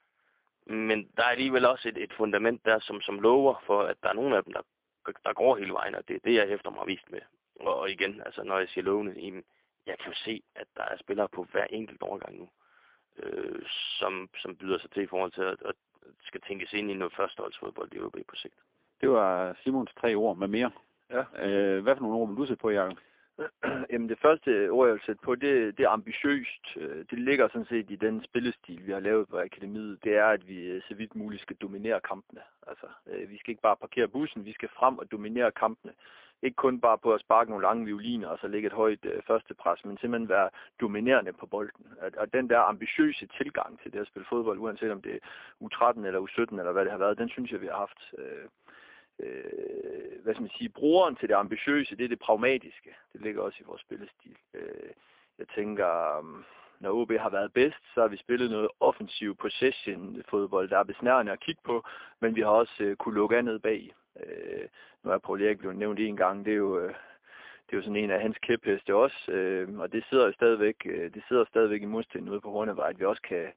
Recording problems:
phone-call audio; poor line; nothing above 3.5 kHz

